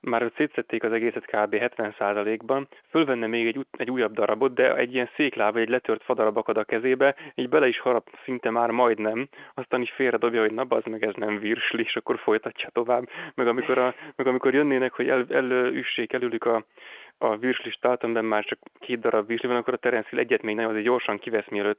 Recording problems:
phone-call audio; nothing above 3.5 kHz

